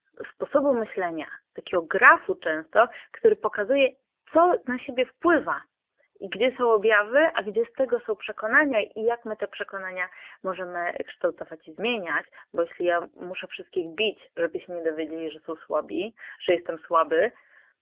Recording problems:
phone-call audio; nothing above 3 kHz

